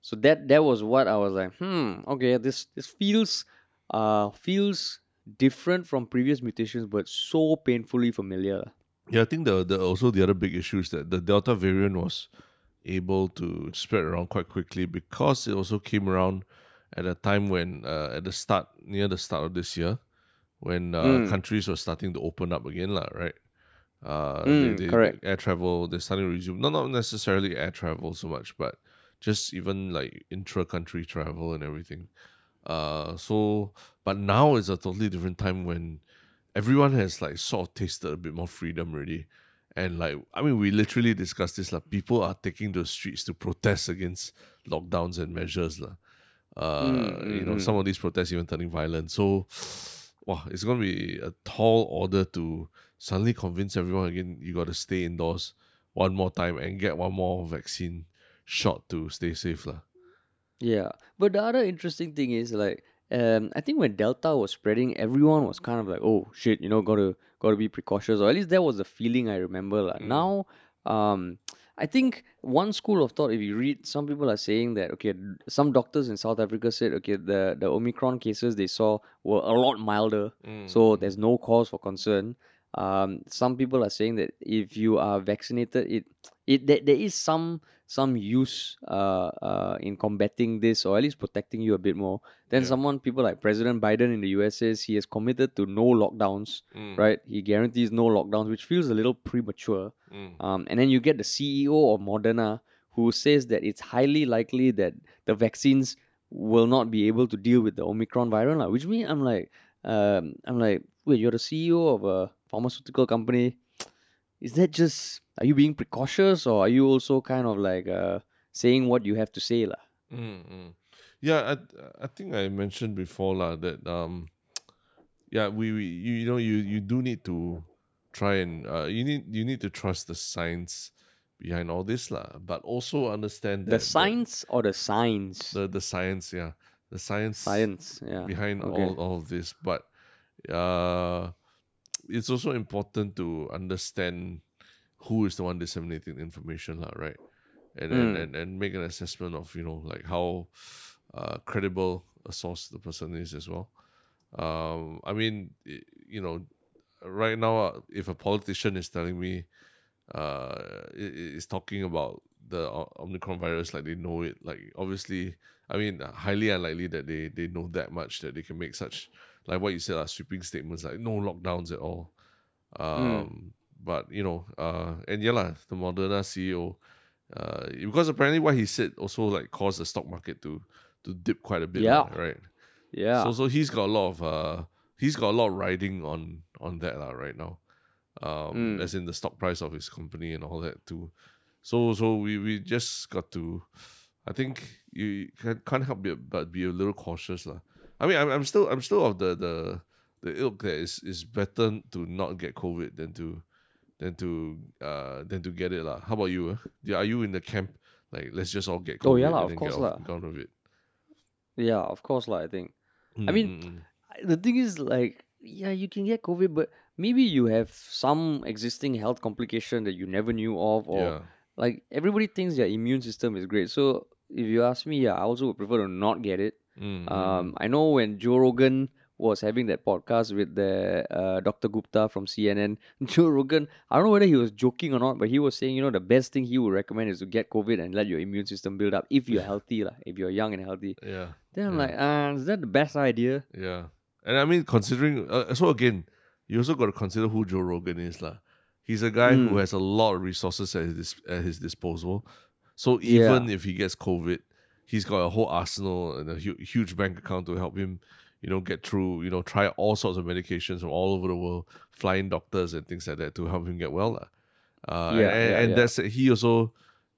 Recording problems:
high frequencies cut off; noticeable; nothing above 8 kHz

